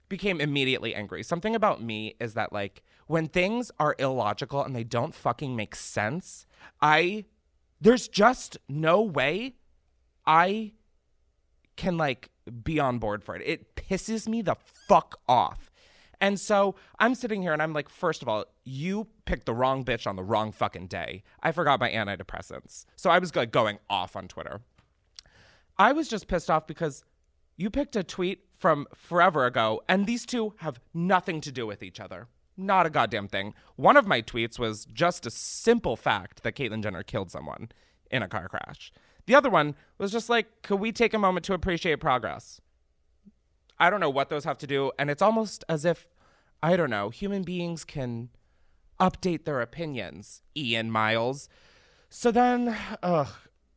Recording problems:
high frequencies cut off; noticeable; nothing above 8 kHz

